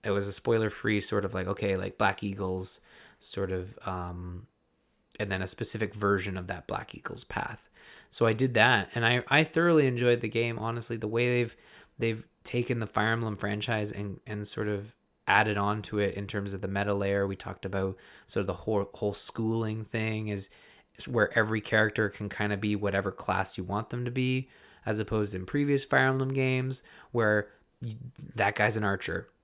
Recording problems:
high frequencies cut off; severe; nothing above 4 kHz

